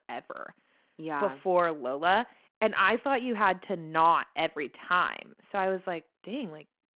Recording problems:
phone-call audio

